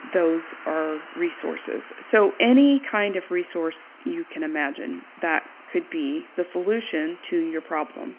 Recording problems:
phone-call audio; nothing above 3 kHz
traffic noise; noticeable; throughout; 20 dB below the speech

